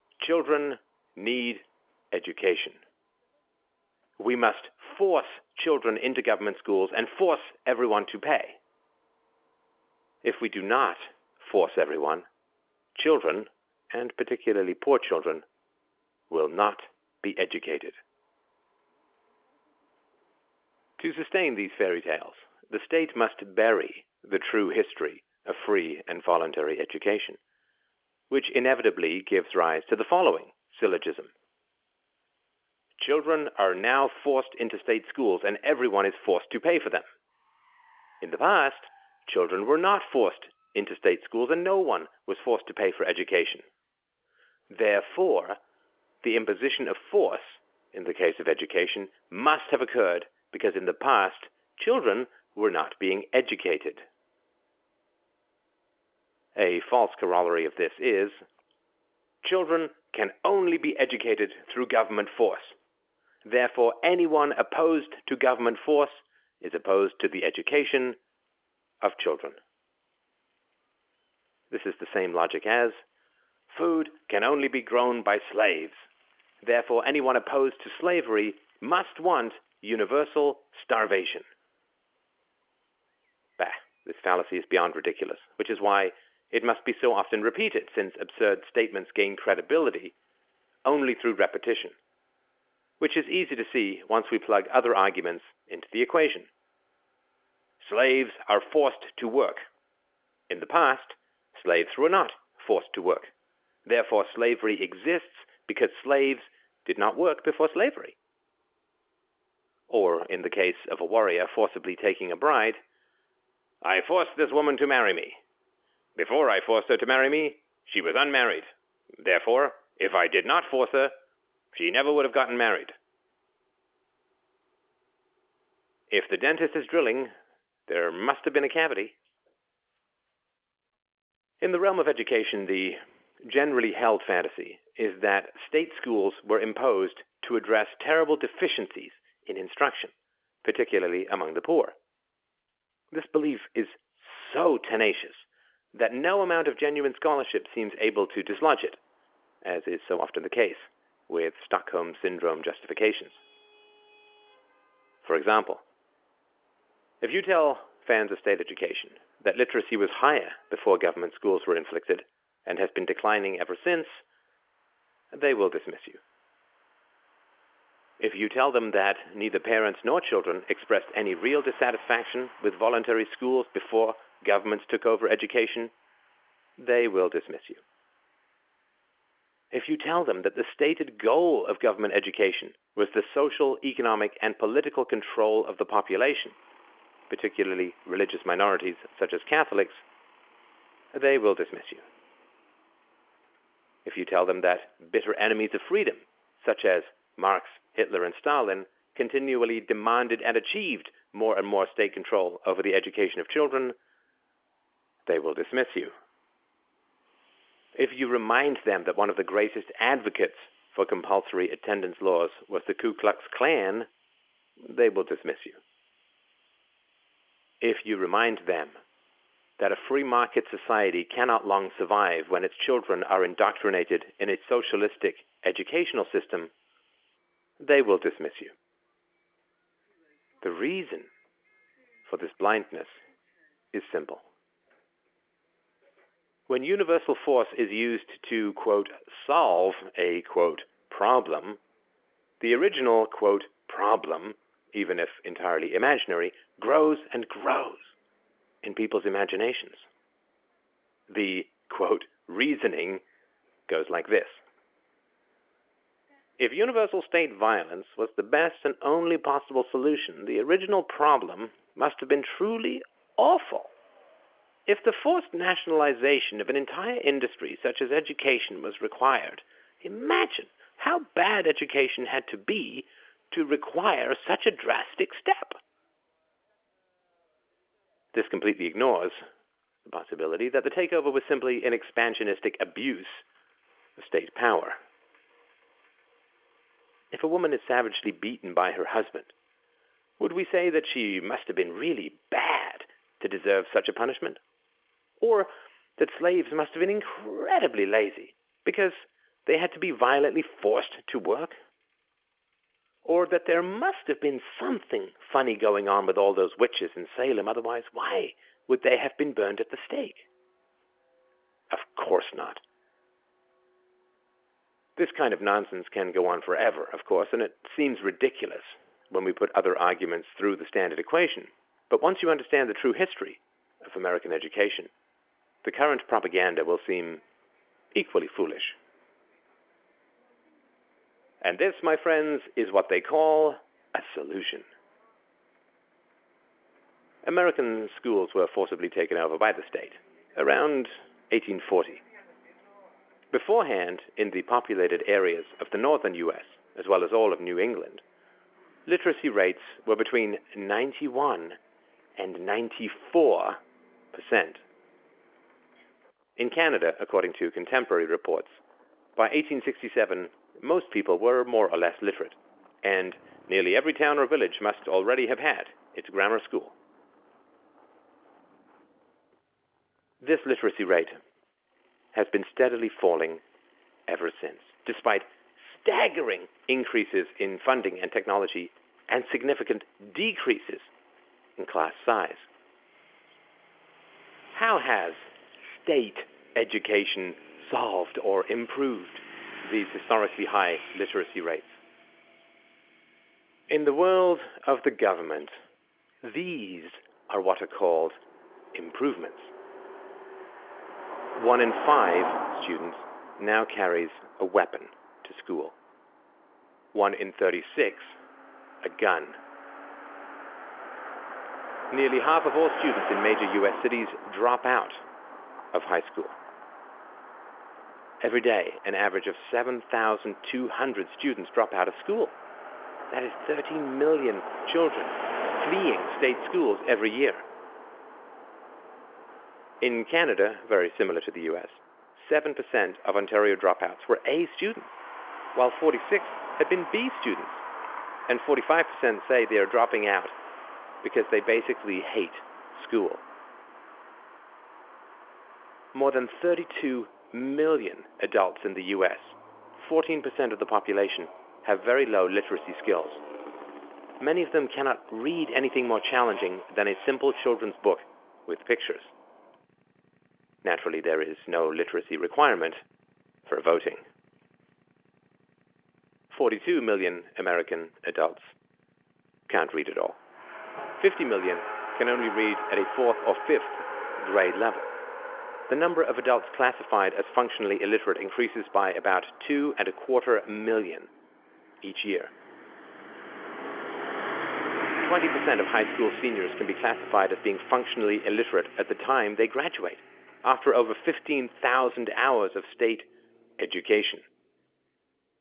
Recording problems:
phone-call audio; nothing above 3.5 kHz
traffic noise; noticeable; throughout; 15 dB below the speech

